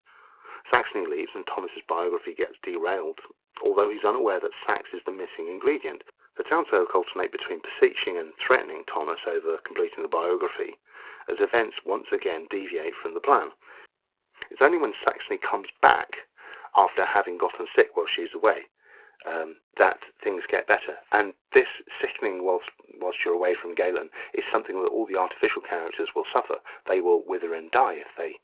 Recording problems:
phone-call audio

